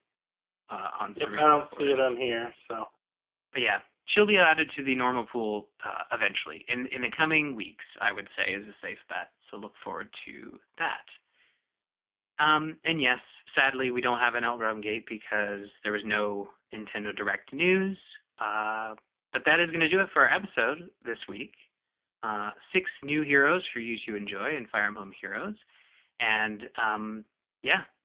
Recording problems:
phone-call audio; poor line

